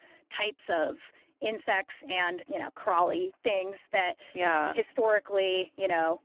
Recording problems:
phone-call audio; poor line; nothing above 3 kHz

